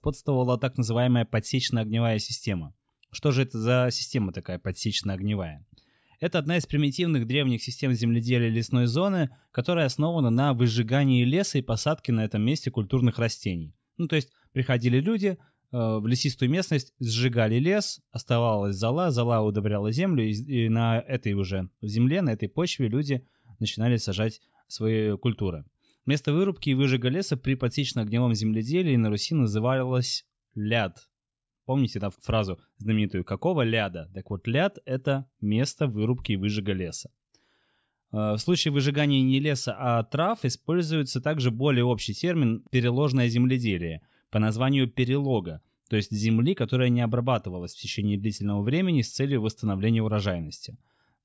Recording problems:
high frequencies cut off; noticeable; nothing above 8 kHz

